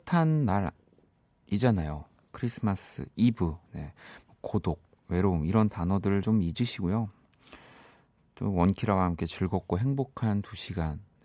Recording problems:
high frequencies cut off; severe; nothing above 4 kHz

